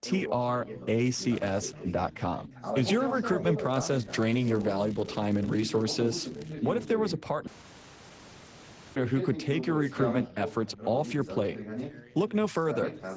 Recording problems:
high frequencies cut off; noticeable; nothing above 7.5 kHz
garbled, watery; slightly
background chatter; loud; throughout; 2 voices, 8 dB below the speech
crackling; faint; at 1 s and from 3.5 to 6.5 s; 25 dB below the speech
audio cutting out; at 7.5 s for 1.5 s

